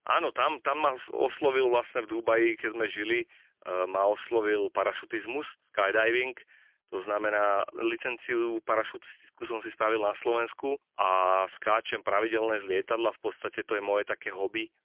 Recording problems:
phone-call audio; poor line; nothing above 3.5 kHz

